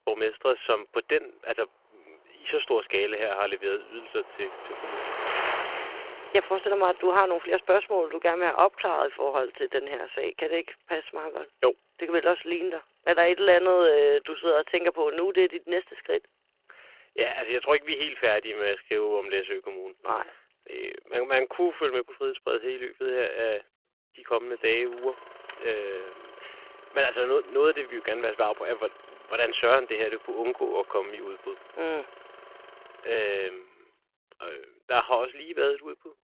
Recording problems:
phone-call audio
traffic noise; noticeable; throughout; 15 dB below the speech

